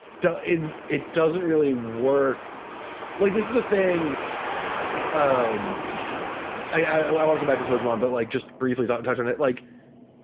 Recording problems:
phone-call audio; poor line
traffic noise; loud; throughout; 8 dB below the speech

